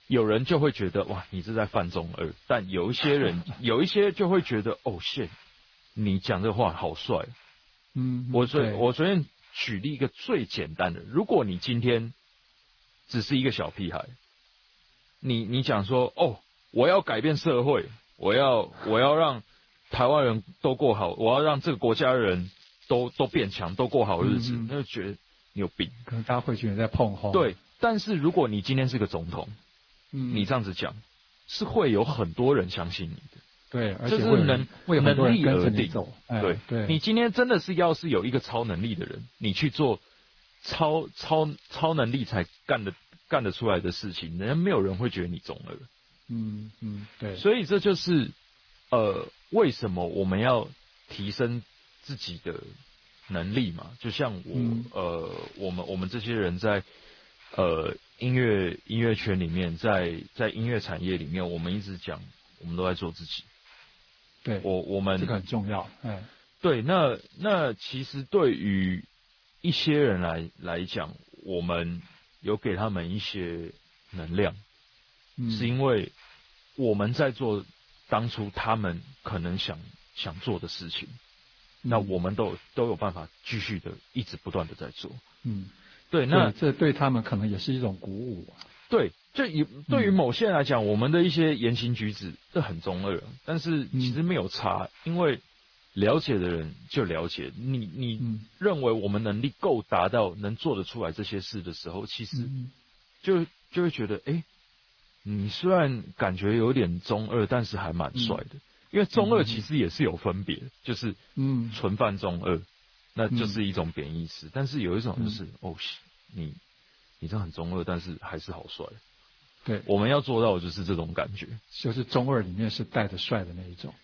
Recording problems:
garbled, watery; slightly; nothing above 5.5 kHz
high frequencies cut off; slight
hiss; faint; throughout; 30 dB below the speech
crackling; faint; 4 times, first at 22 s; 25 dB below the speech

